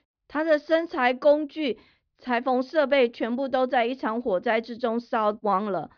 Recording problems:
high frequencies cut off; noticeable; nothing above 5.5 kHz

